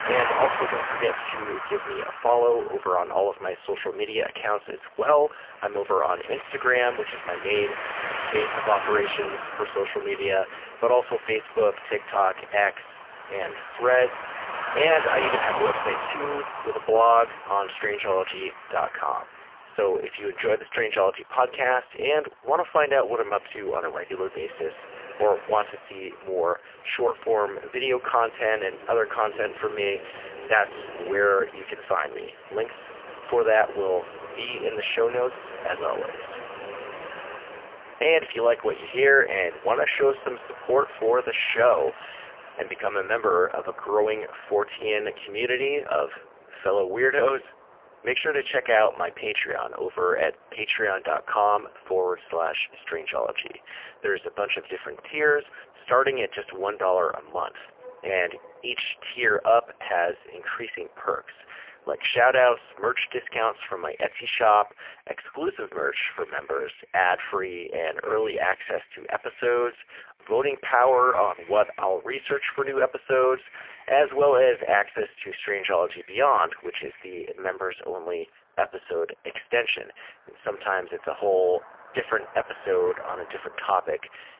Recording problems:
phone-call audio; poor line; nothing above 3 kHz
traffic noise; noticeable; throughout; 10 dB below the speech

